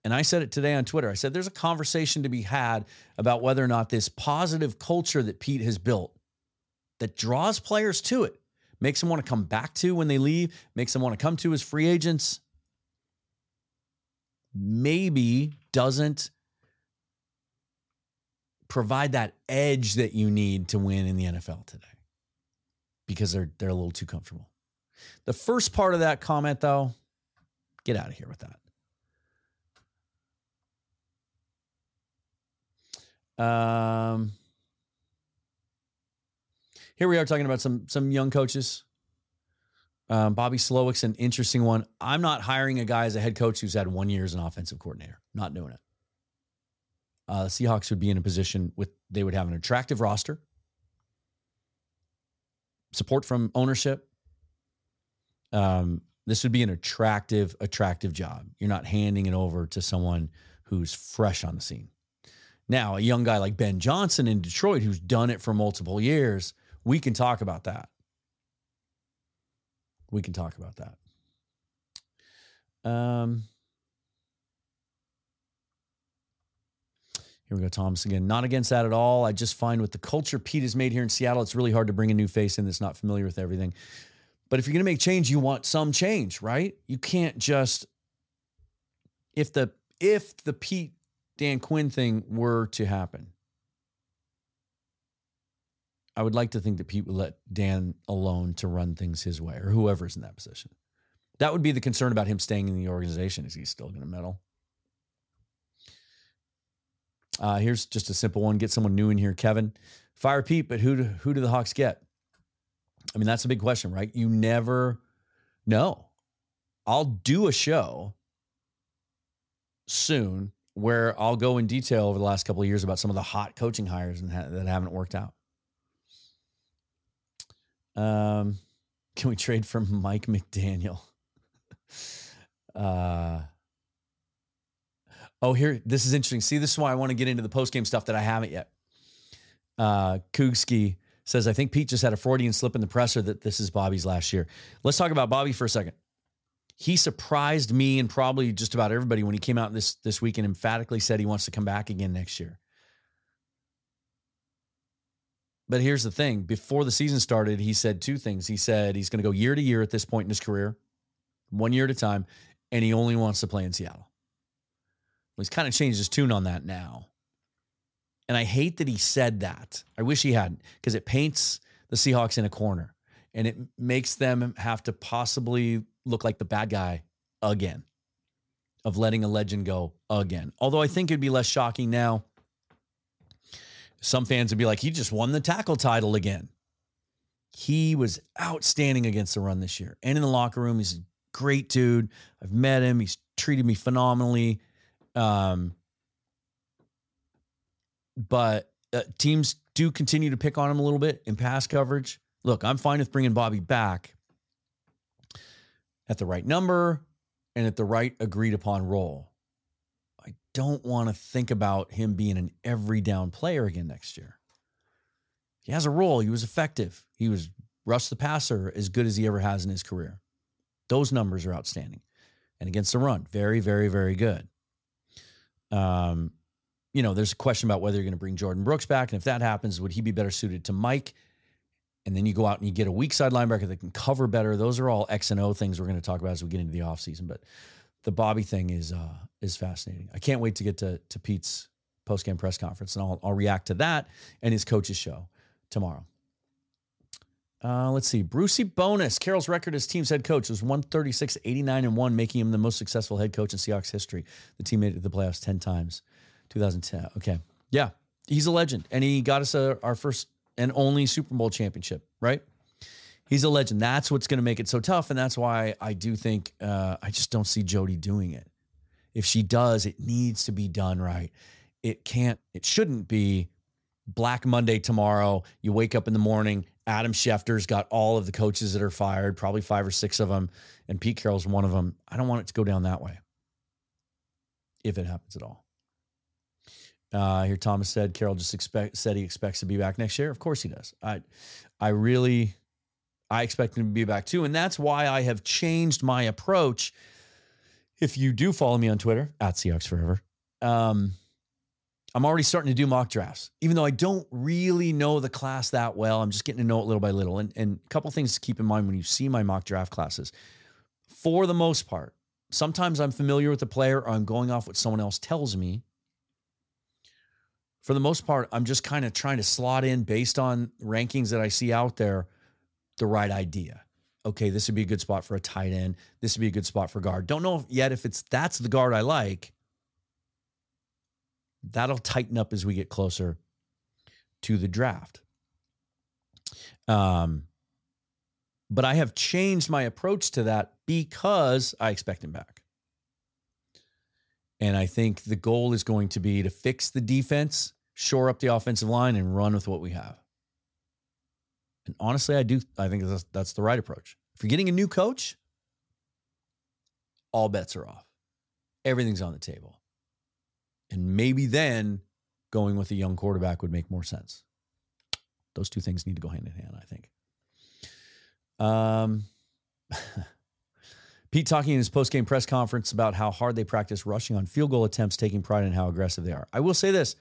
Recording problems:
high frequencies cut off; noticeable; nothing above 8 kHz
uneven, jittery; strongly; from 53 s to 6:06

